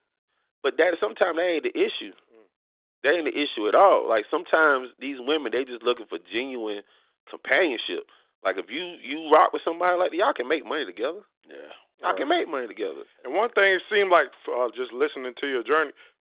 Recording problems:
phone-call audio; nothing above 3.5 kHz

